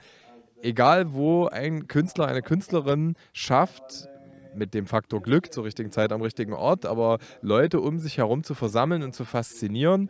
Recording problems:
high frequencies cut off; noticeable; nothing above 8 kHz
voice in the background; faint; throughout; 30 dB below the speech

